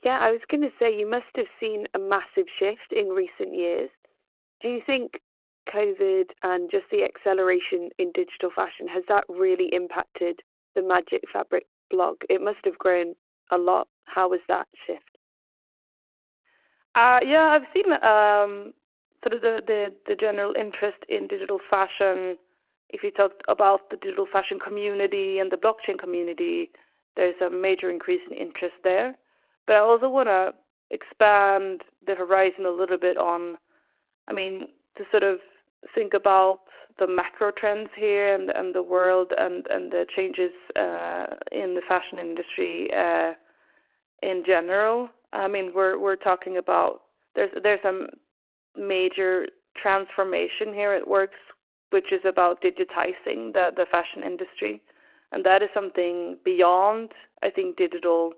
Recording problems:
phone-call audio

